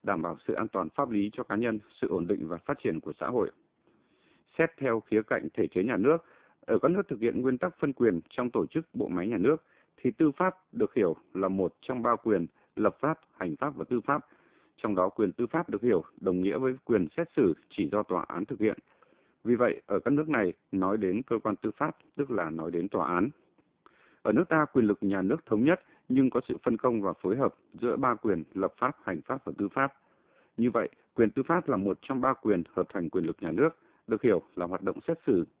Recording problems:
phone-call audio; poor line

